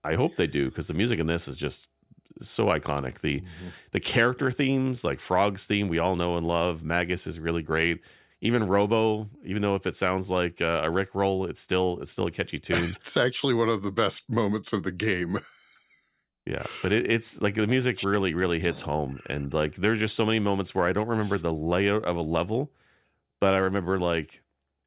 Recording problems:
high frequencies cut off; severe; nothing above 4 kHz

